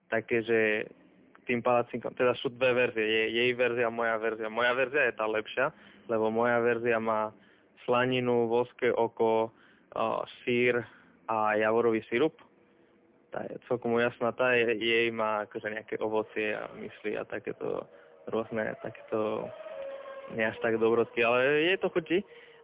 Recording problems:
phone-call audio; poor line; nothing above 3.5 kHz
traffic noise; faint; throughout; 20 dB below the speech

